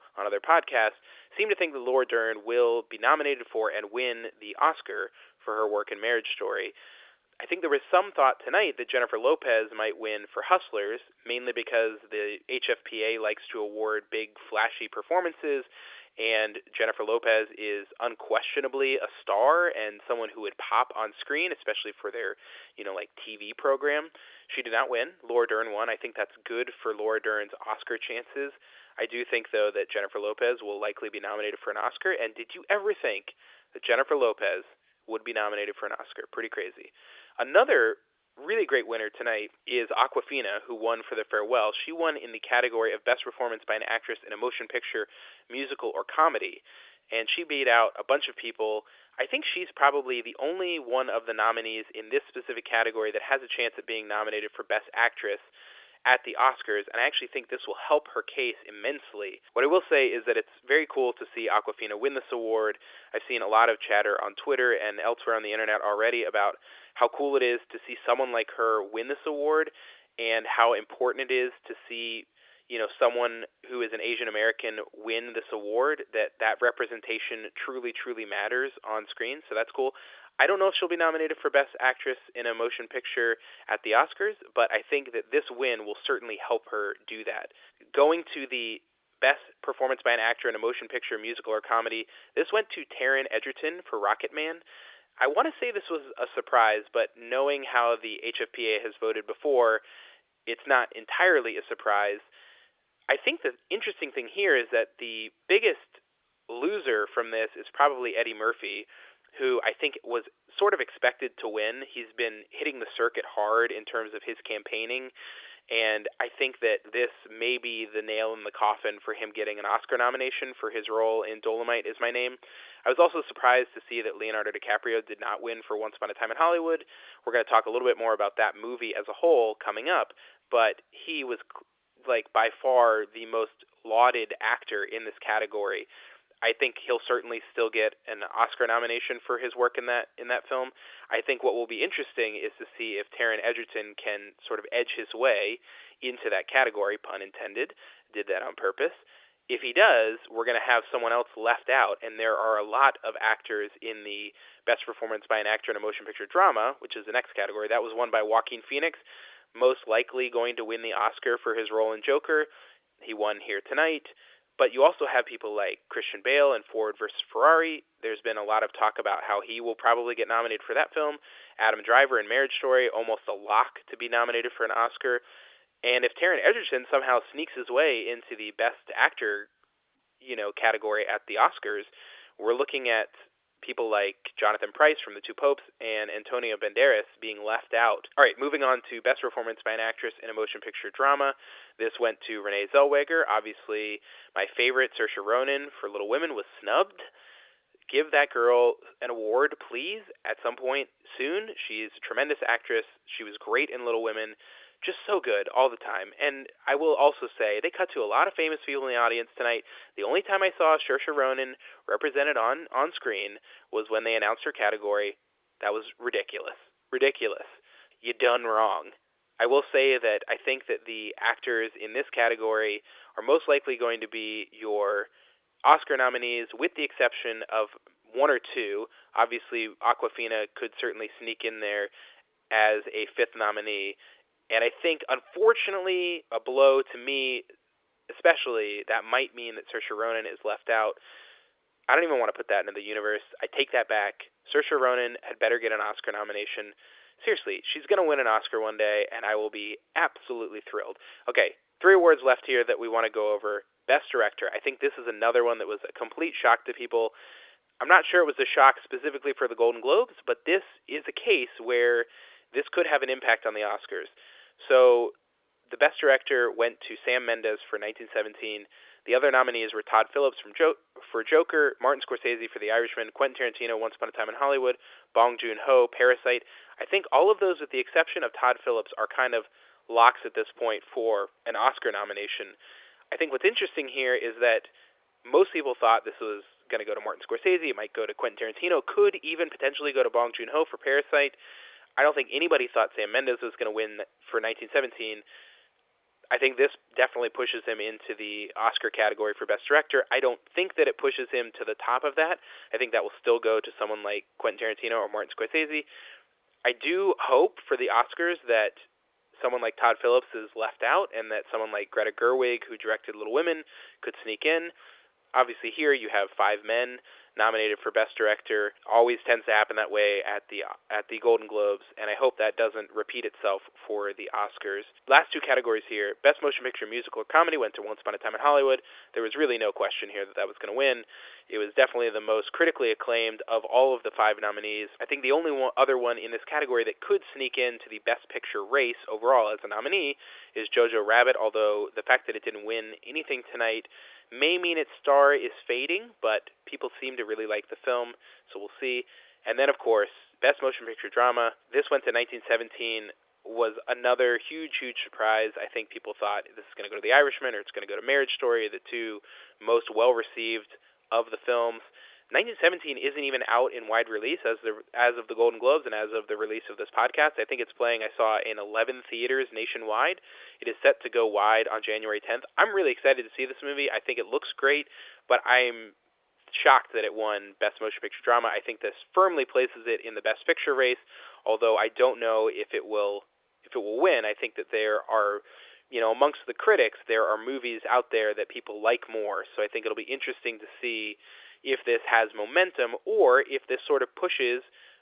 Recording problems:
phone-call audio; nothing above 3.5 kHz

